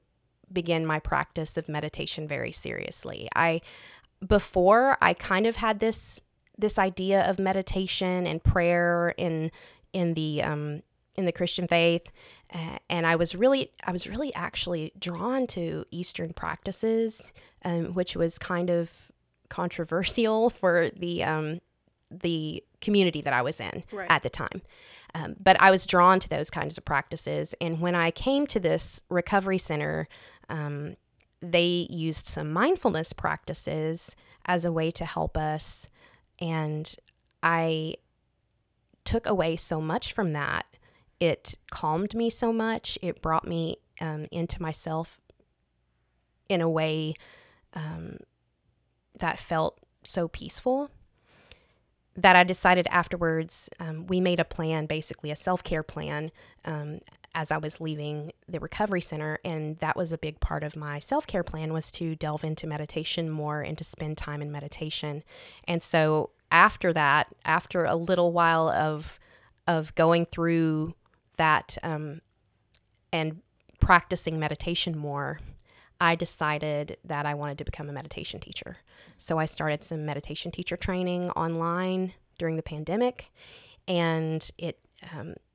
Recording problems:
high frequencies cut off; severe; nothing above 4 kHz

